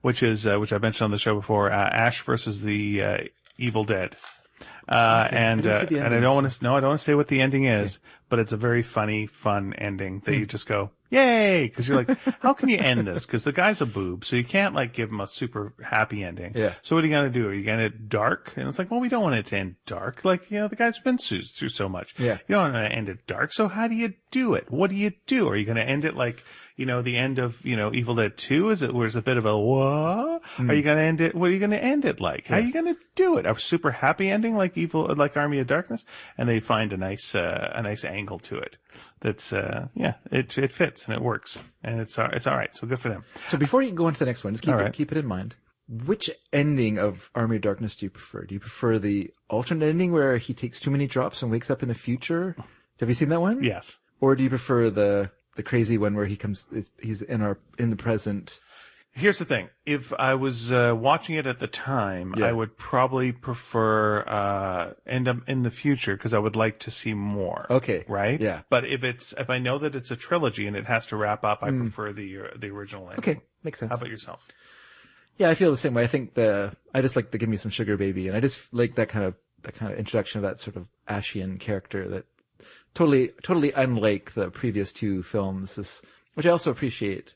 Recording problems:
high frequencies cut off; severe; nothing above 4 kHz
garbled, watery; slightly

